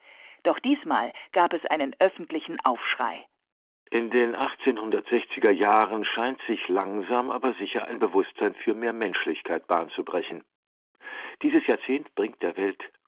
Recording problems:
phone-call audio; nothing above 3.5 kHz

